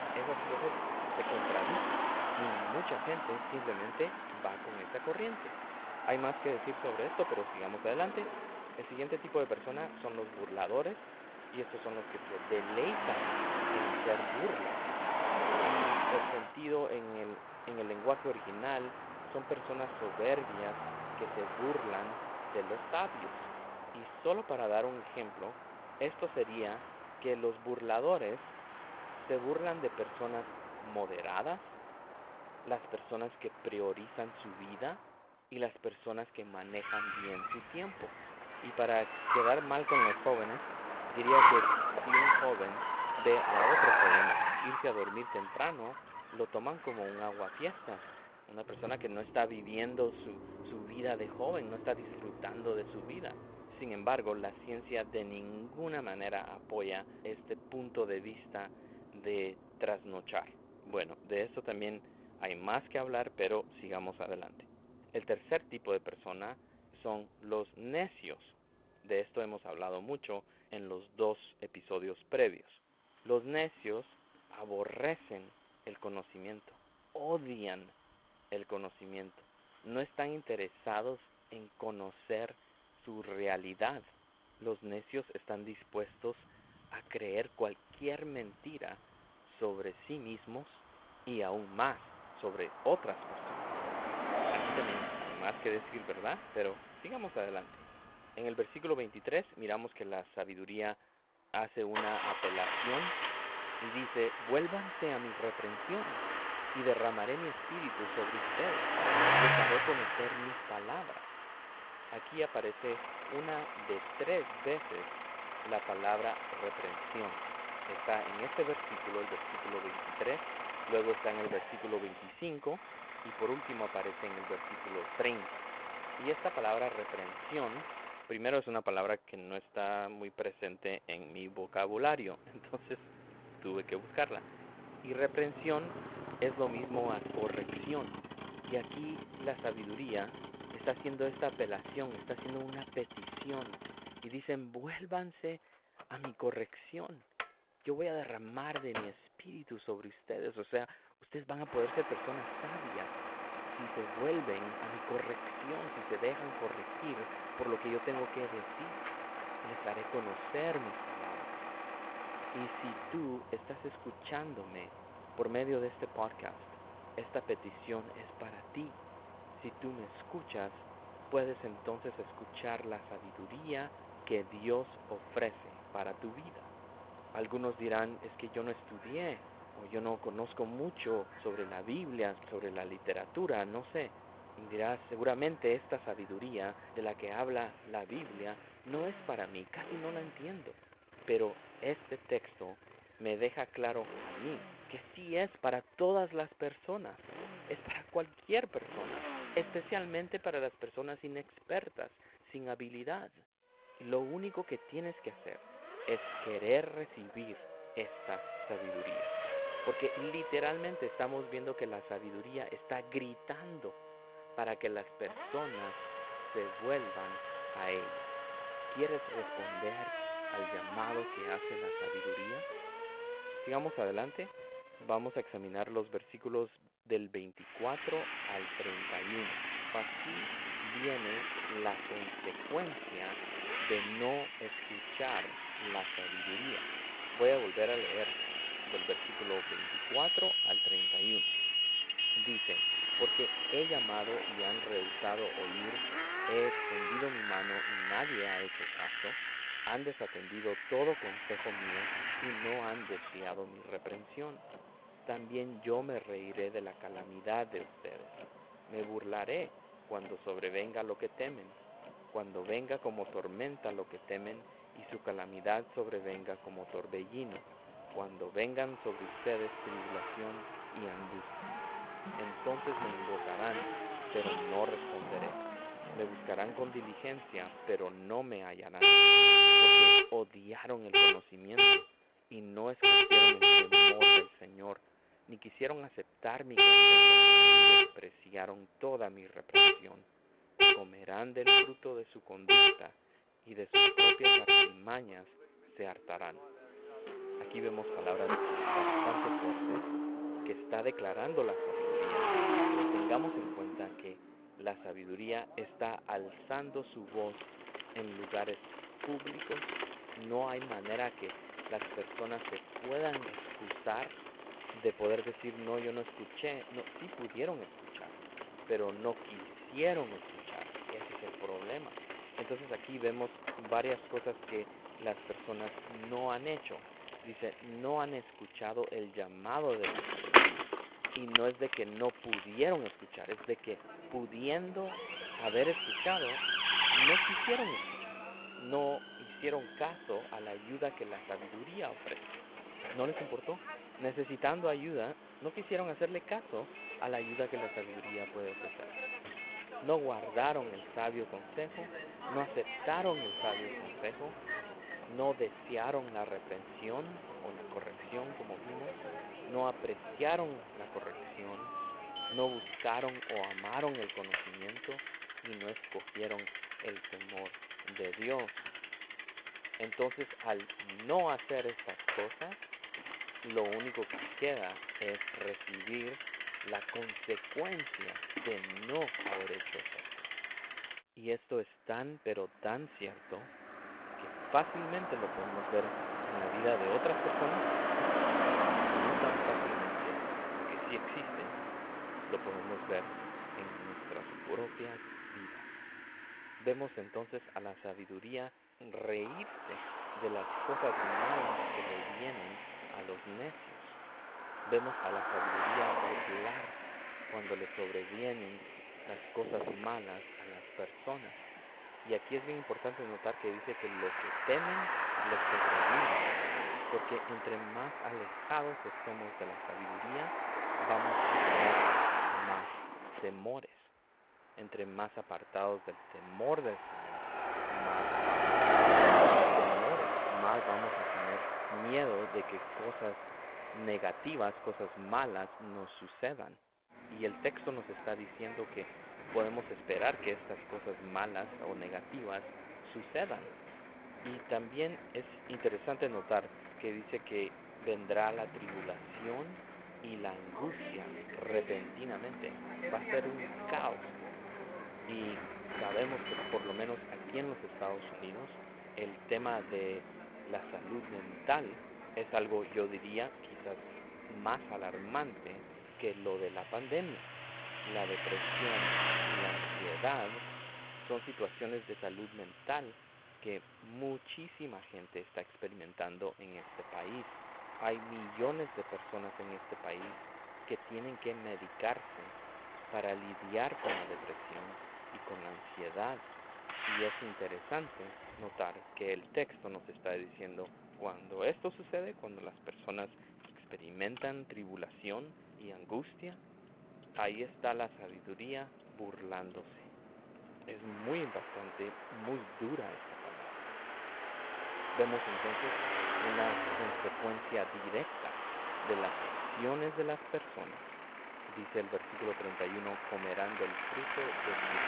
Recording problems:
phone-call audio
traffic noise; very loud; throughout; 8 dB above the speech

